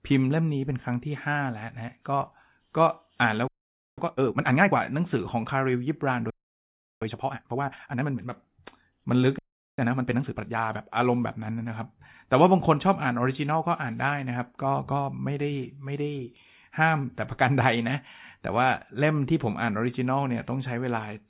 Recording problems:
high frequencies cut off; severe; nothing above 4 kHz
garbled, watery; slightly
audio freezing; at 3.5 s for 0.5 s, at 6.5 s for 0.5 s and at 9.5 s

